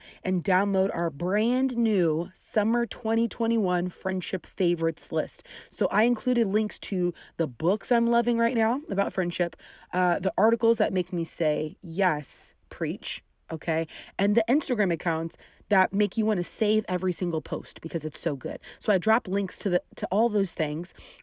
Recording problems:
high frequencies cut off; severe; nothing above 4 kHz

